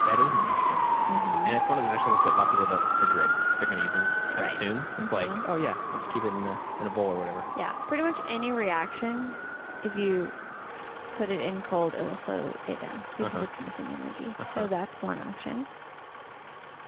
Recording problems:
phone-call audio
traffic noise; very loud; throughout; 5 dB above the speech

